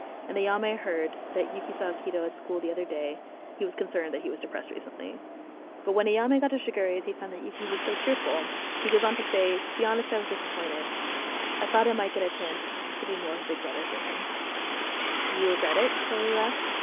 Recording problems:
phone-call audio
wind in the background; loud; throughout; 2 dB below the speech

